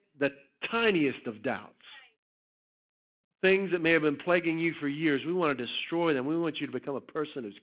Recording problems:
phone-call audio

